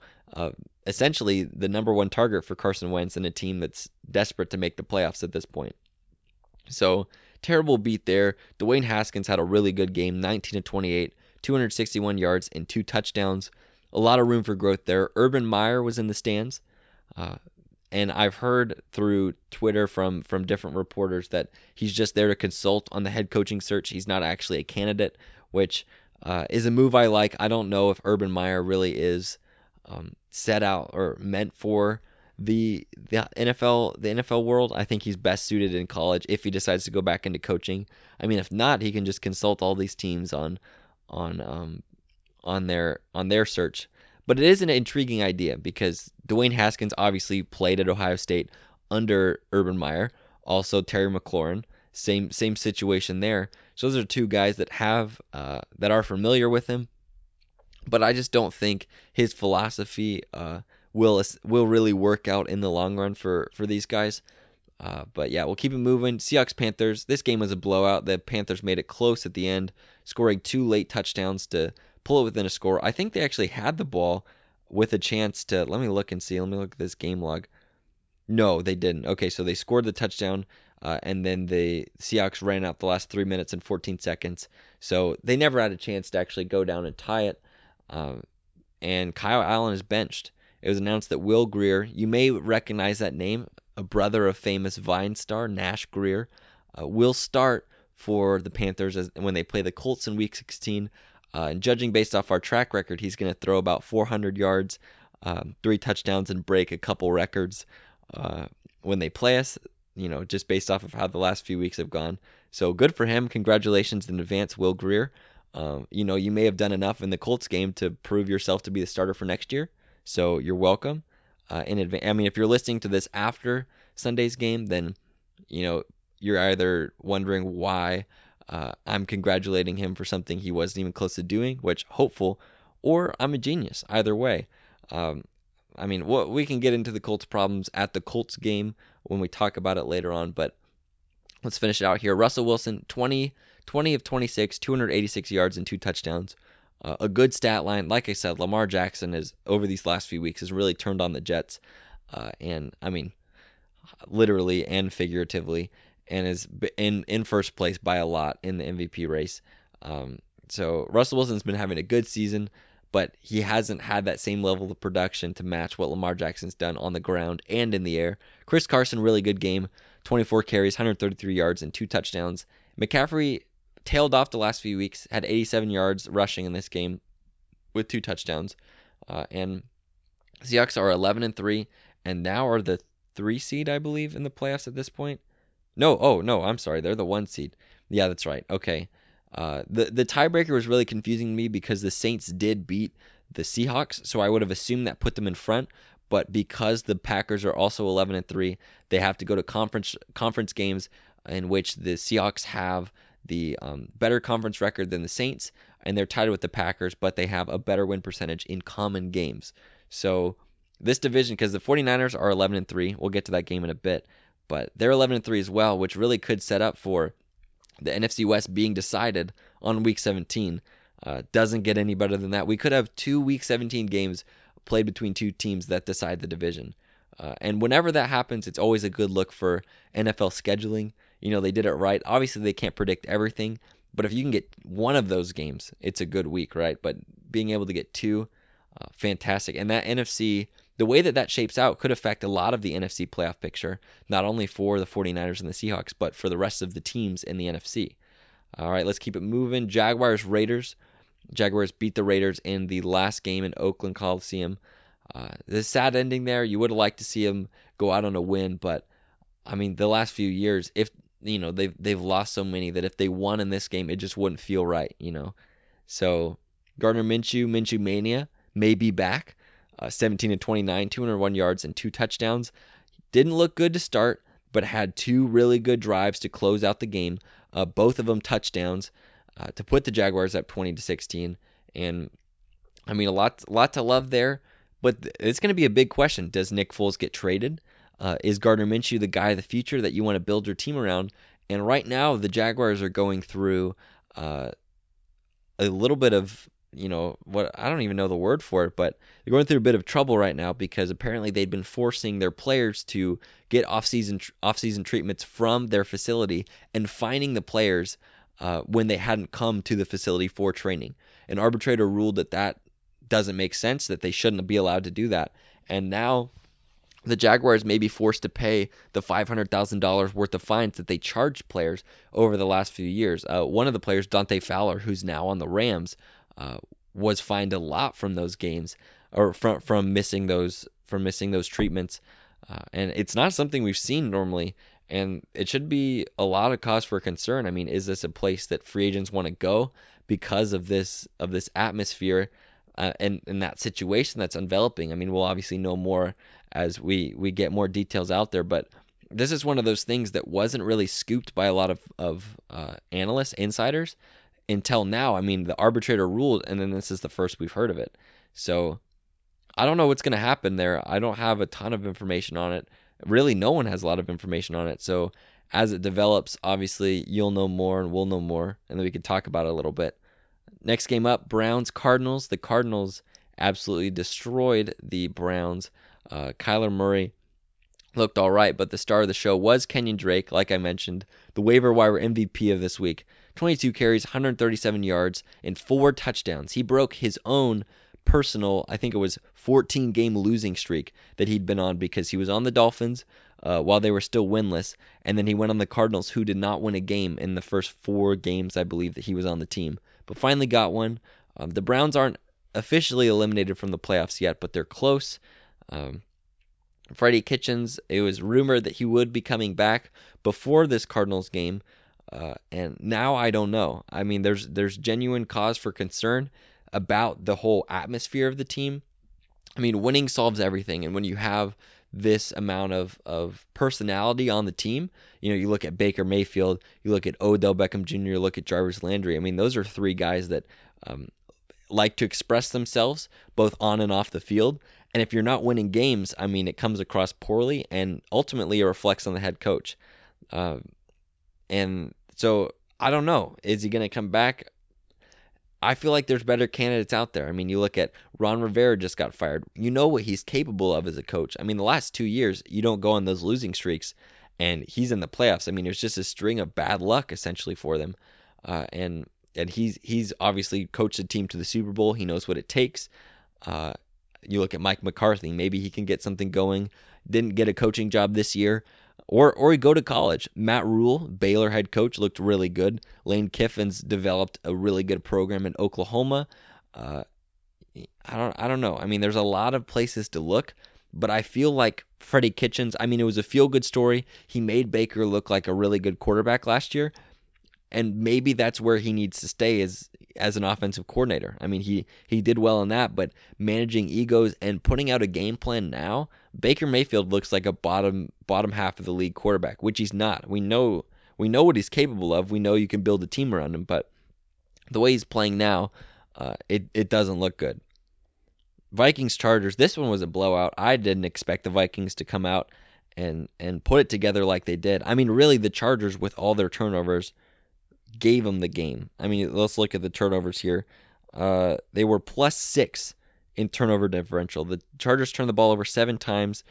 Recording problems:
high frequencies cut off; noticeable; nothing above 8 kHz

